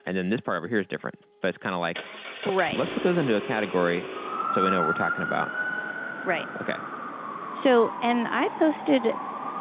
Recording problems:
phone-call audio; nothing above 3.5 kHz
traffic noise; loud; throughout; 5 dB below the speech

